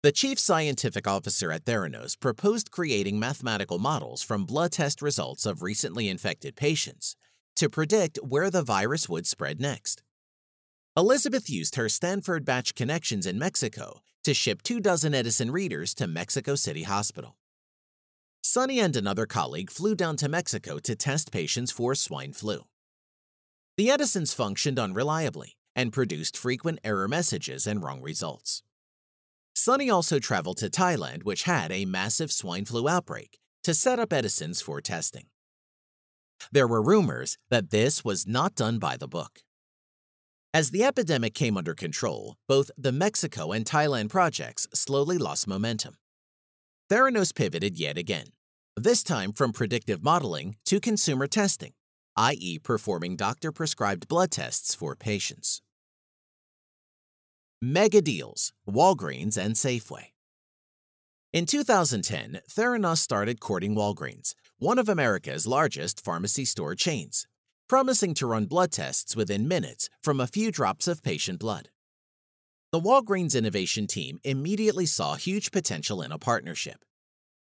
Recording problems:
high frequencies cut off; noticeable; nothing above 8 kHz

